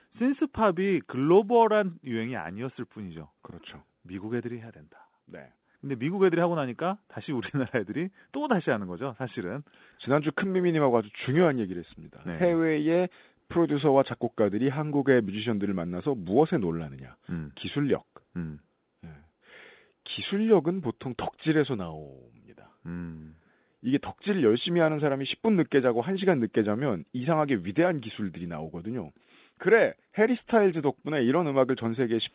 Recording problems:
phone-call audio; nothing above 3.5 kHz

